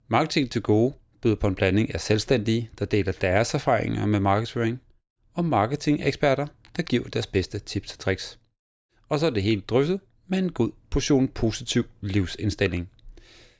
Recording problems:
high frequencies cut off; noticeable; nothing above 8 kHz

